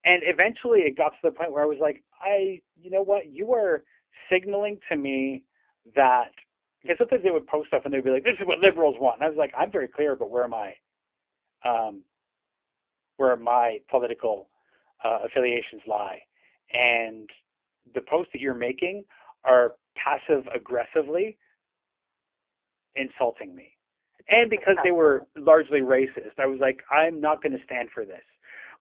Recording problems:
phone-call audio; poor line; nothing above 3 kHz

